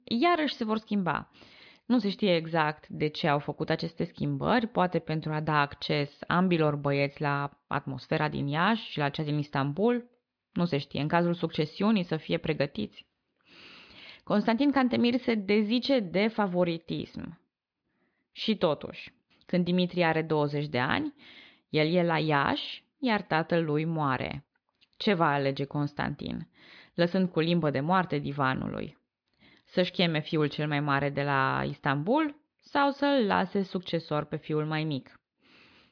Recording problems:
high frequencies cut off; noticeable; nothing above 5.5 kHz

